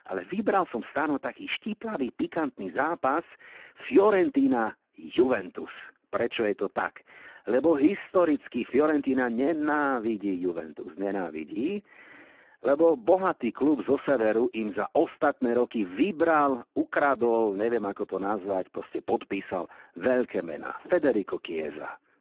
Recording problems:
phone-call audio; poor line

